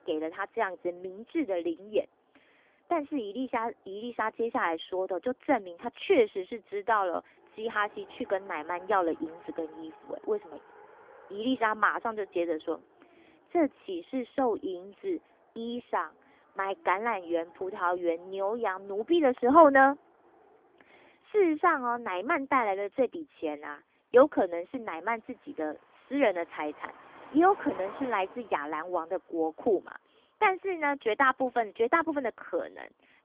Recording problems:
phone-call audio; nothing above 3.5 kHz
traffic noise; faint; throughout; 25 dB below the speech

